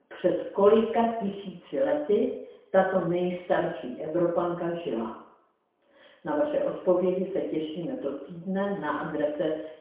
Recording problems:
phone-call audio; poor line; nothing above 3 kHz
off-mic speech; far
room echo; noticeable; dies away in 0.7 s

